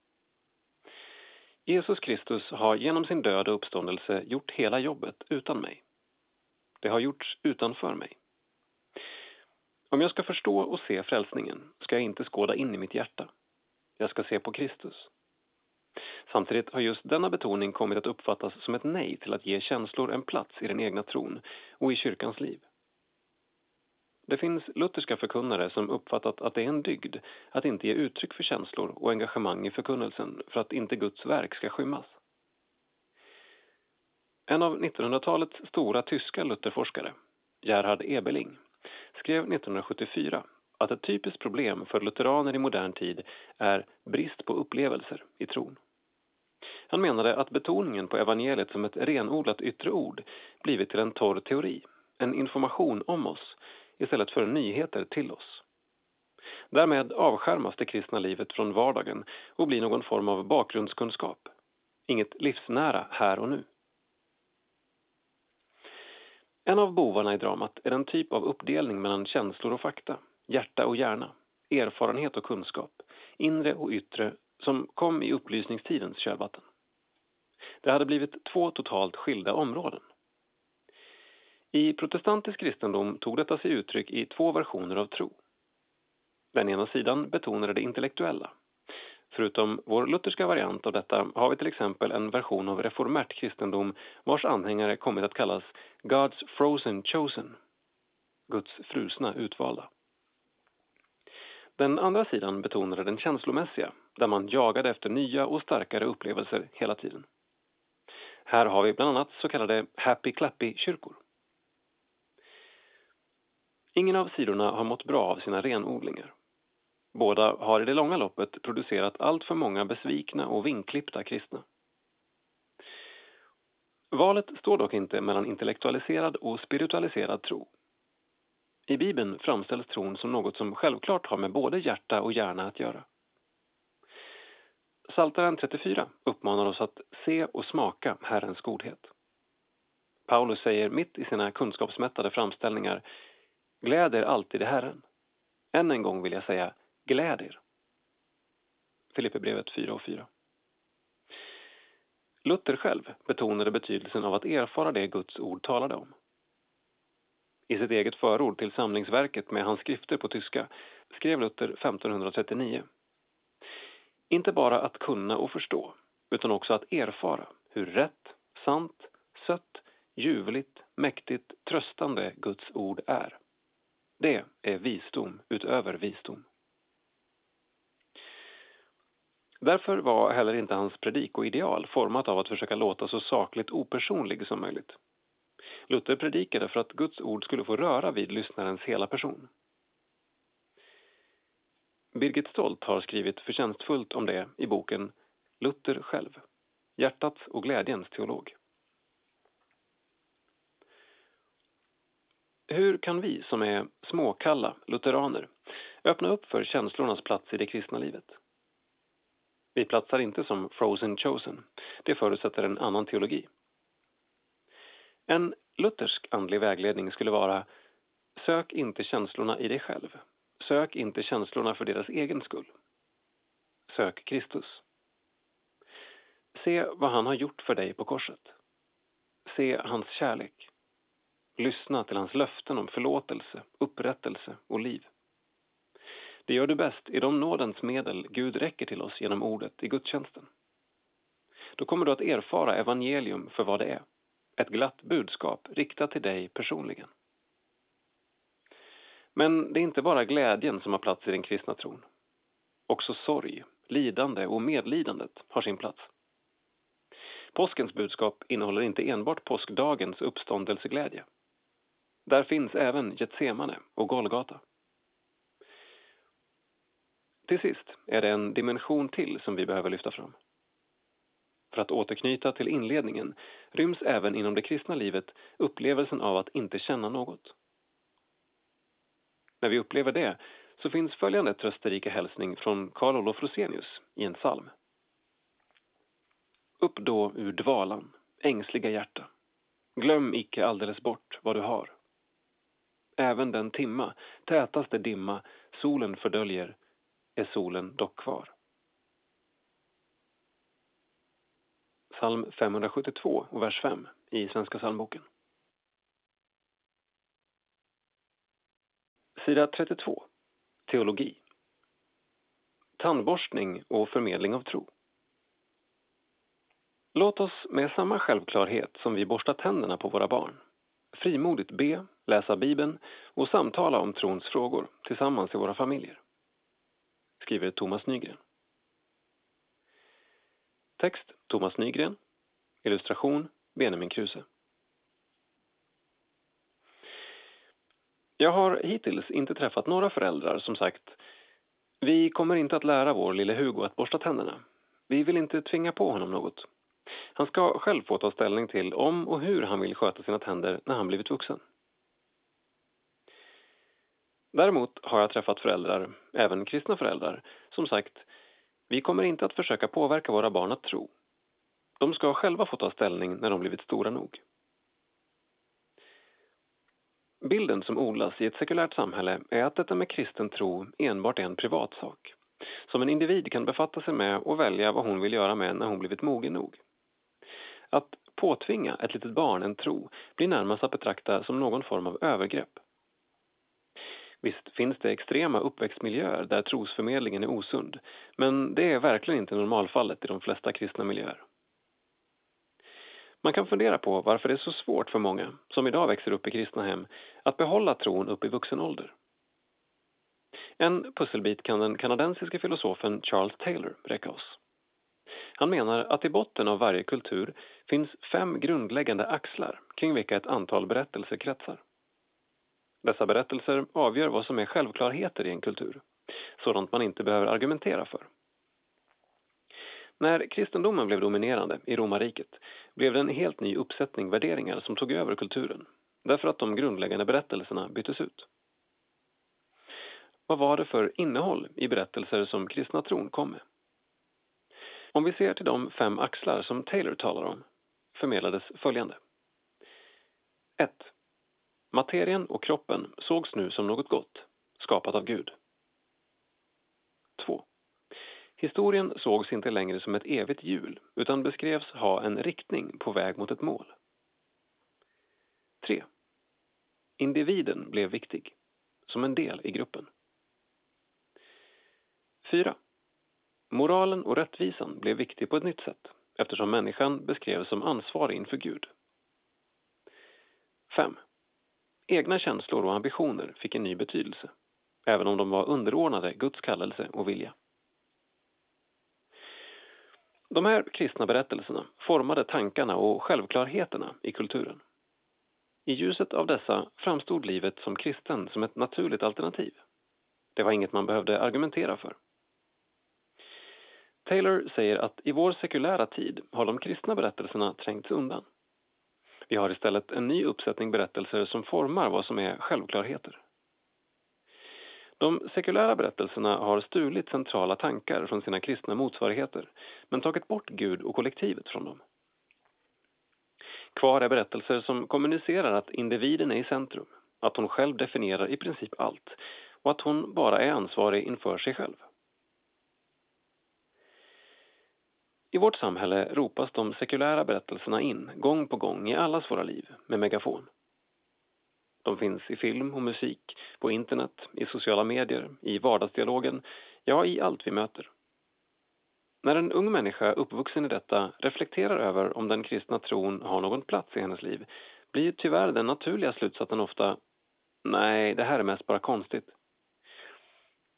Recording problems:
phone-call audio; nothing above 3.5 kHz

